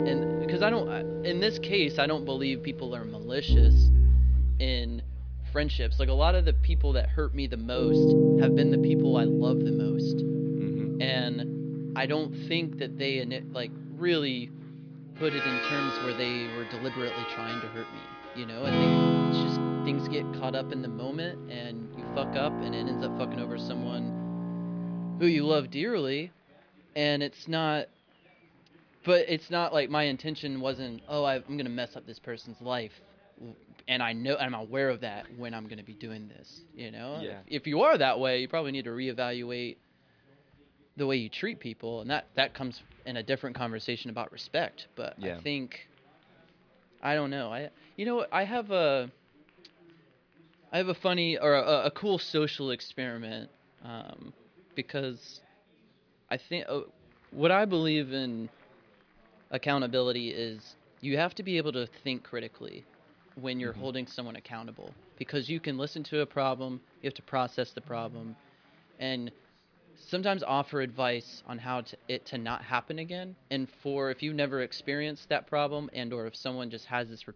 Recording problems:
high frequencies cut off; noticeable; nothing above 5.5 kHz
background music; very loud; until 25 s; 4 dB above the speech
chatter from many people; faint; throughout; 30 dB below the speech

